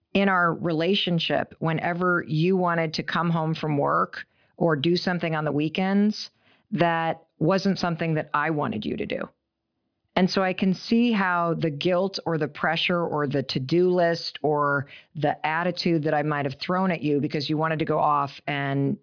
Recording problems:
high frequencies cut off; noticeable; nothing above 5.5 kHz

